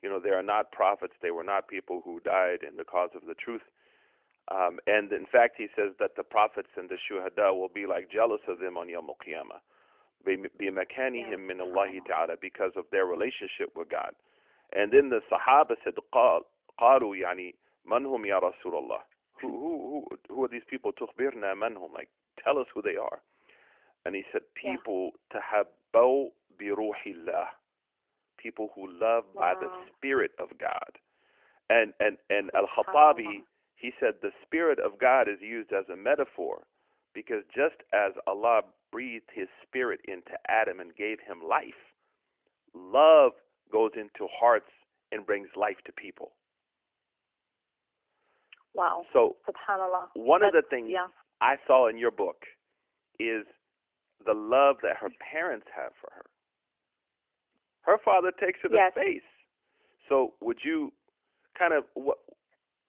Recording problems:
thin; very; fading below 450 Hz
phone-call audio; nothing above 3 kHz

